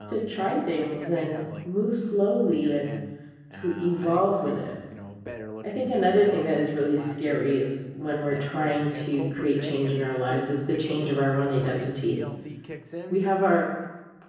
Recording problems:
off-mic speech; far
high frequencies cut off; severe; nothing above 4 kHz
room echo; noticeable; dies away in 1 s
muffled; very slightly; fading above 2 kHz
voice in the background; noticeable; throughout; 15 dB below the speech

